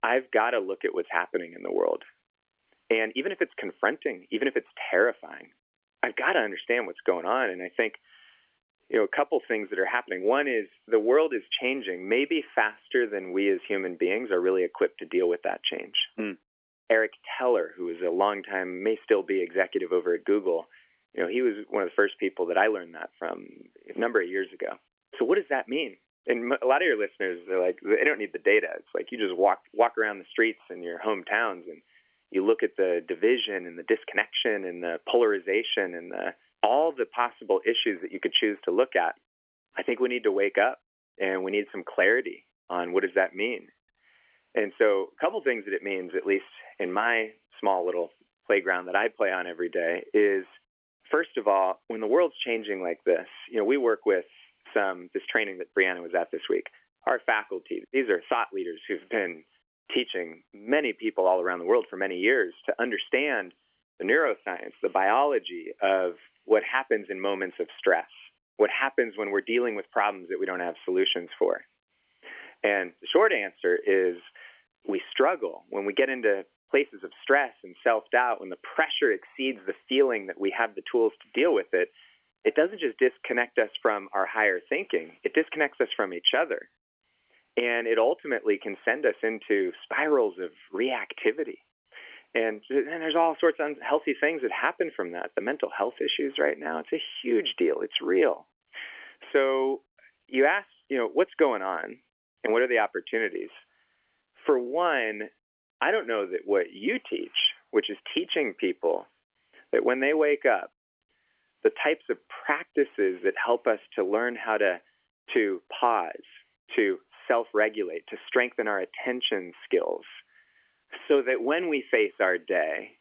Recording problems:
phone-call audio; nothing above 3.5 kHz

